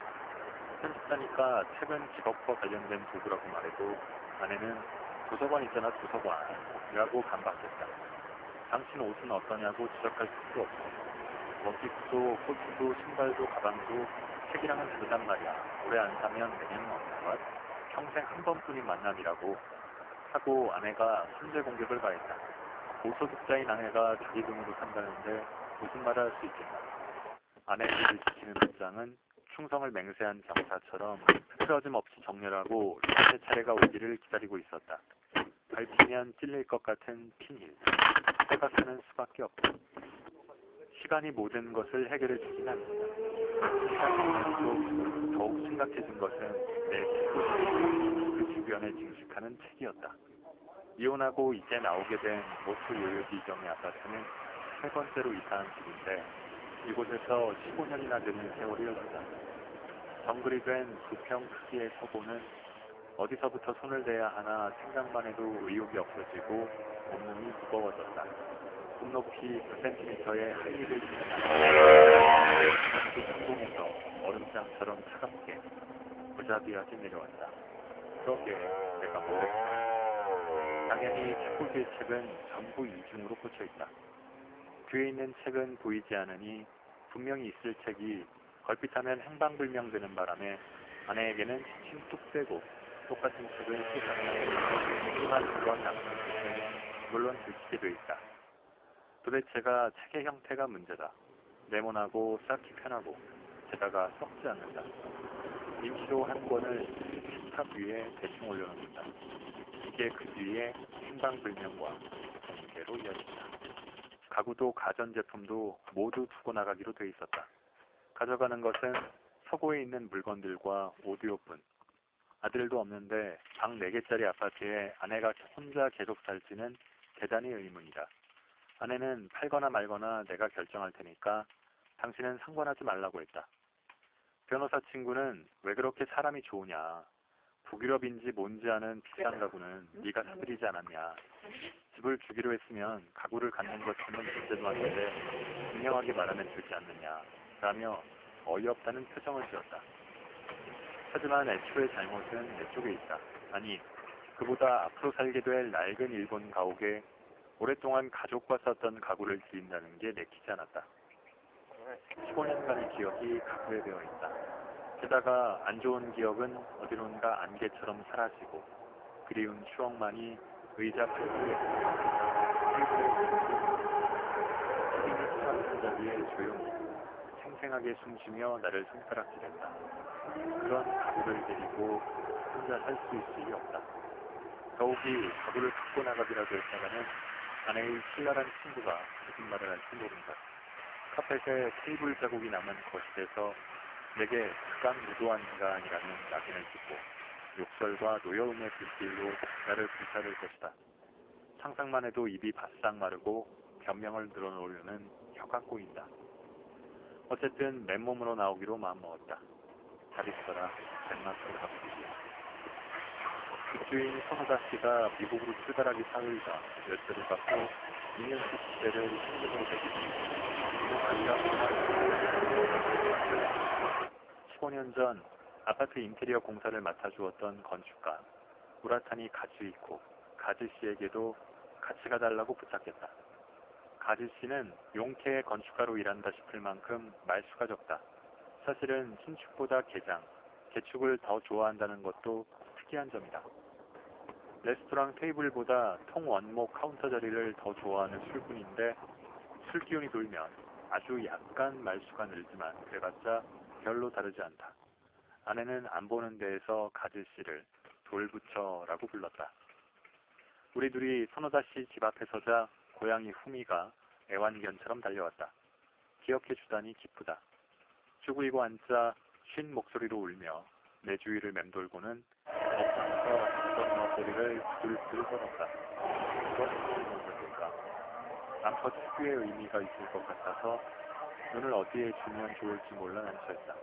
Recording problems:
phone-call audio; poor line
traffic noise; very loud; throughout; 2 dB above the speech

